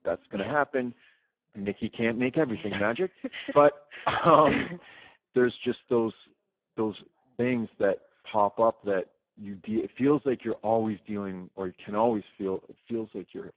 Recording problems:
phone-call audio; poor line

